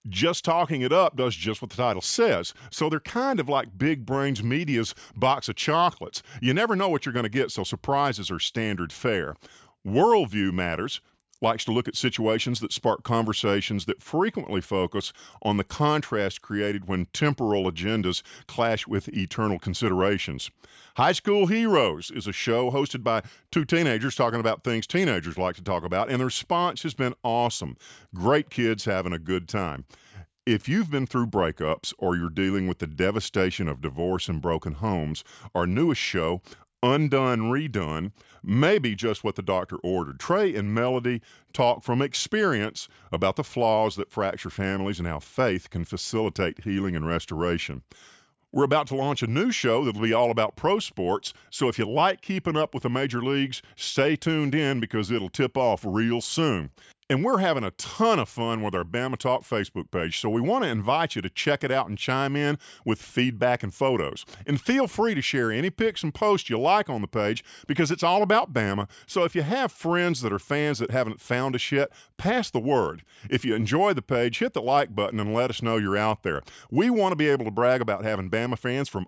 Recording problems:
high frequencies cut off; noticeable; nothing above 8 kHz

